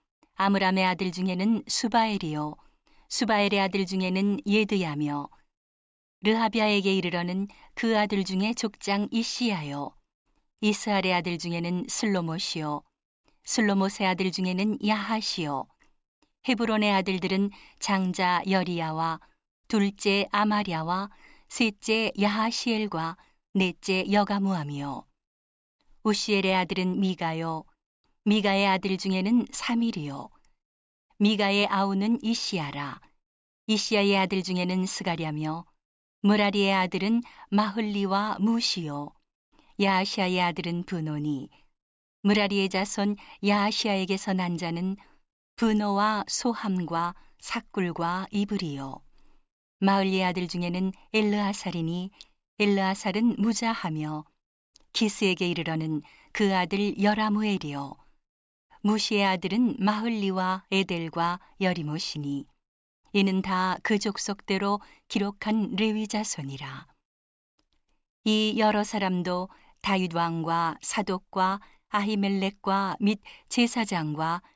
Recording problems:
high frequencies cut off; noticeable; nothing above 8 kHz

